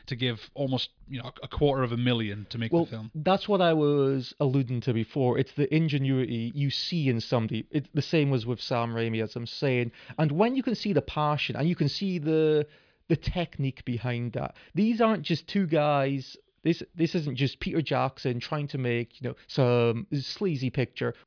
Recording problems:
high frequencies cut off; noticeable; nothing above 5.5 kHz

